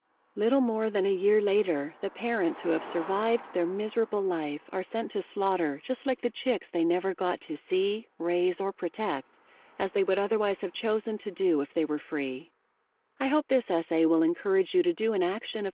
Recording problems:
phone-call audio
traffic noise; noticeable; throughout; 20 dB below the speech

